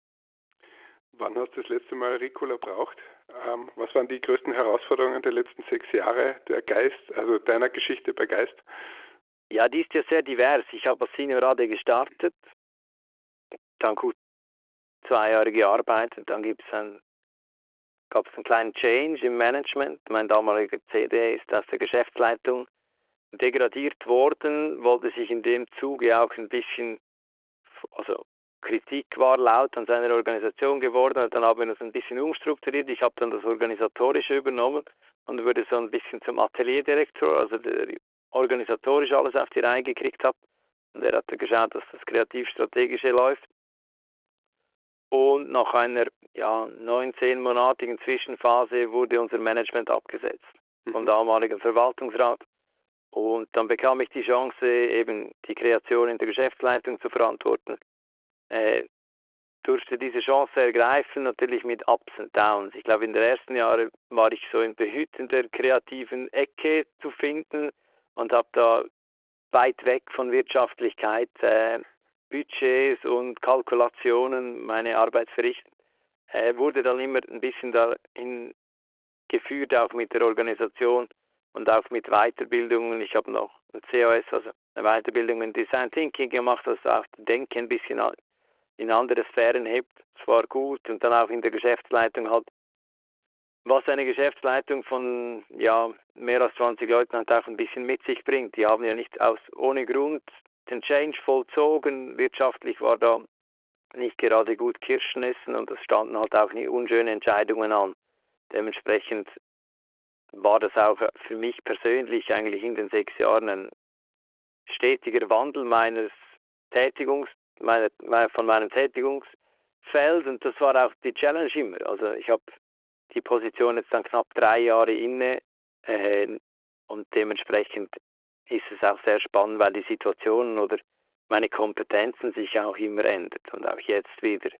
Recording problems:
phone-call audio

